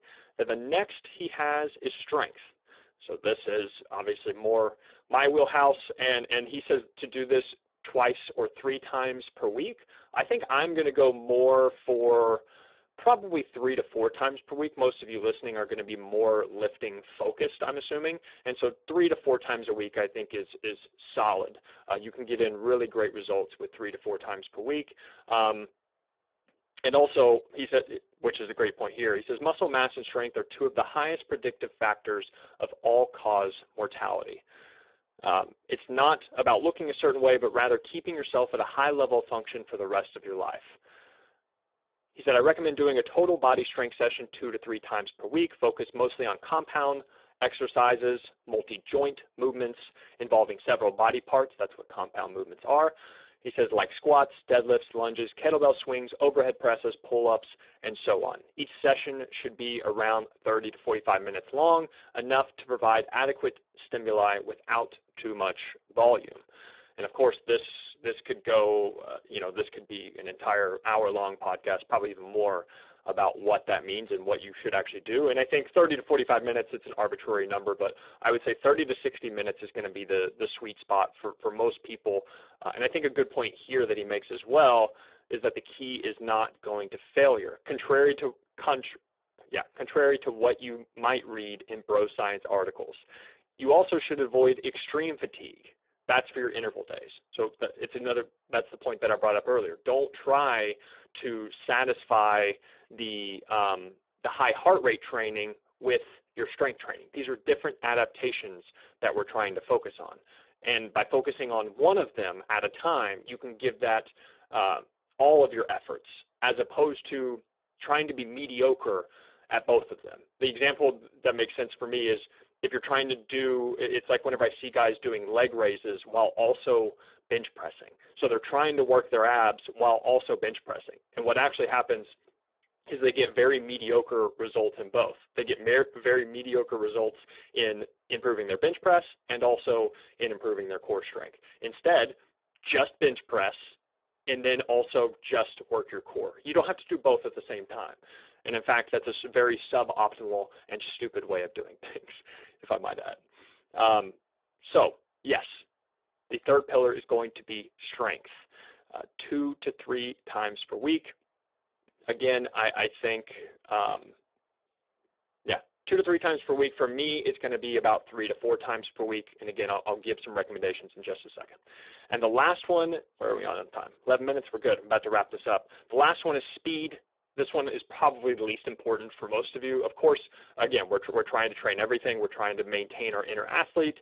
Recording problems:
phone-call audio; poor line

